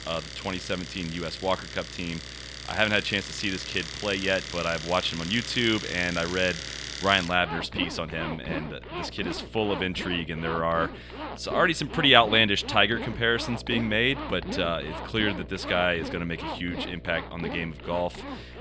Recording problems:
high frequencies cut off; noticeable; nothing above 8 kHz
household noises; noticeable; throughout; 10 dB below the speech
electrical hum; faint; throughout; 60 Hz, 25 dB below the speech

